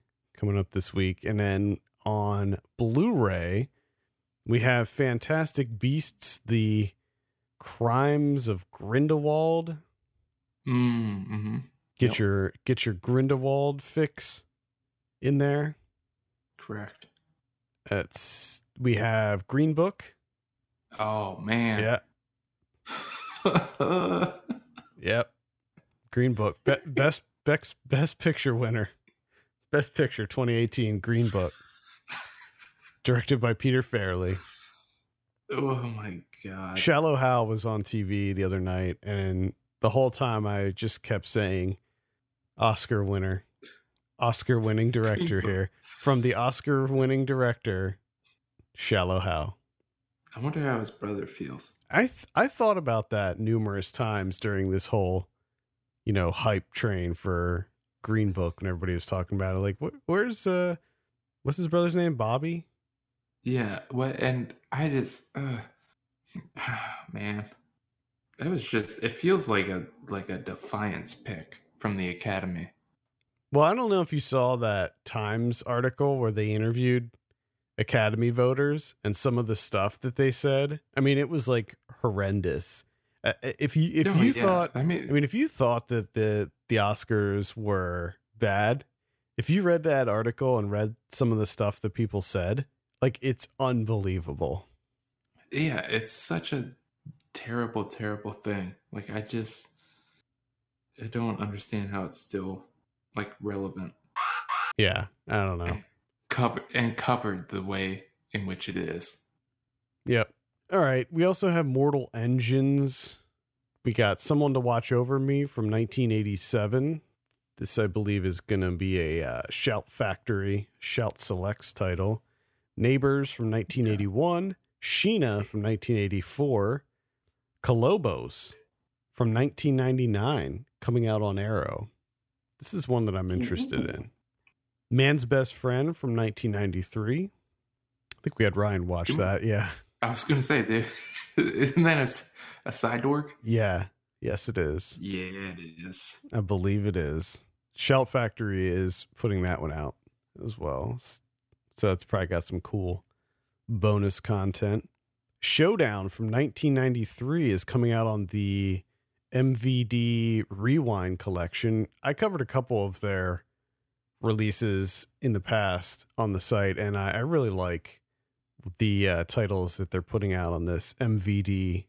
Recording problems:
high frequencies cut off; severe; nothing above 4 kHz
alarm; noticeable; at 1:44; peak 1 dB below the speech

